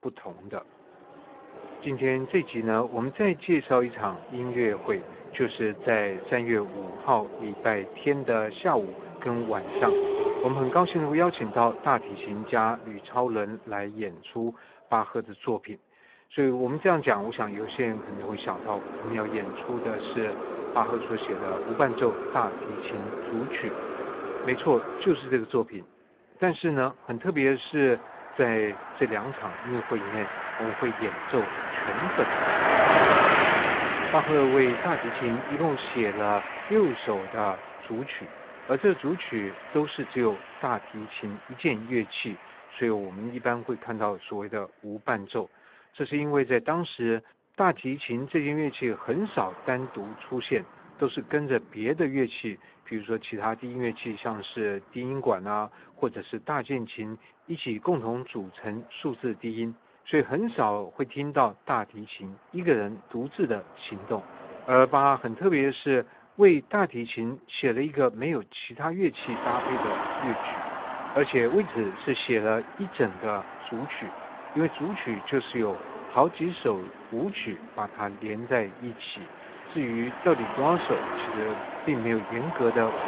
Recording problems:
phone-call audio
traffic noise; loud; throughout; 3 dB below the speech

